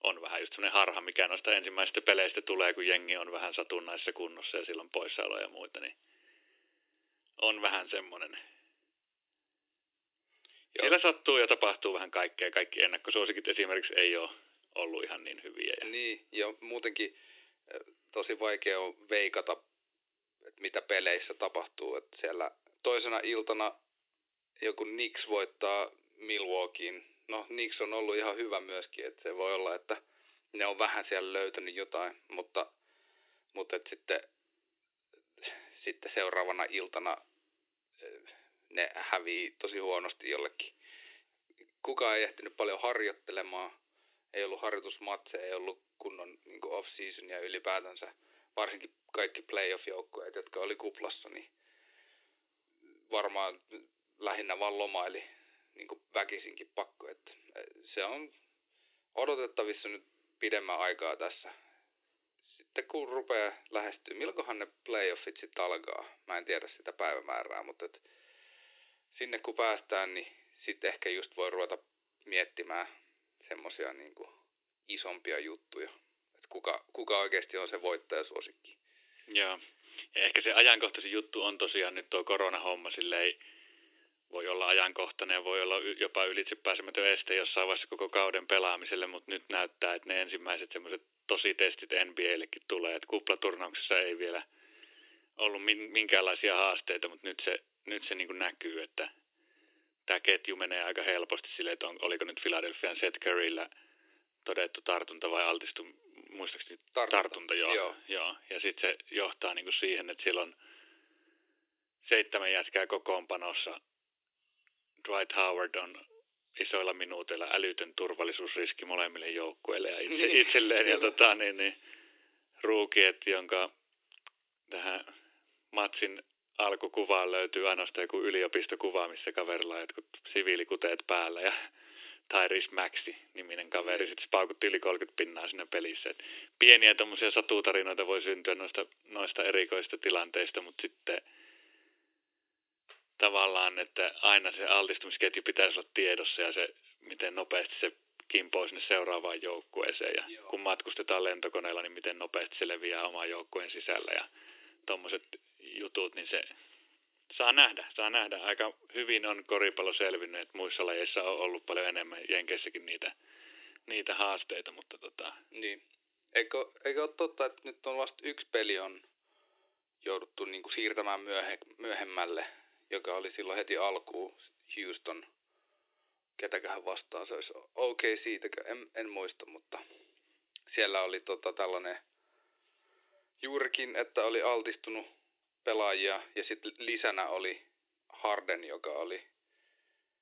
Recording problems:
thin; very; fading below 300 Hz
high frequencies cut off; severe; nothing above 4 kHz

